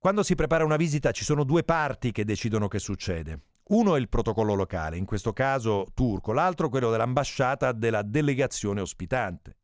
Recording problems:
high frequencies cut off; noticeable; nothing above 8 kHz

